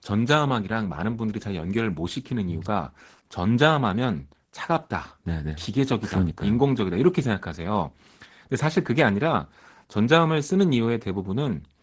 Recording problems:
garbled, watery; slightly; nothing above 7.5 kHz
high frequencies cut off; slight

